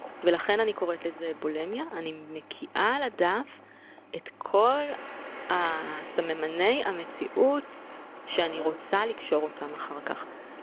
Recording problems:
phone-call audio
traffic noise; noticeable; throughout; 15 dB below the speech

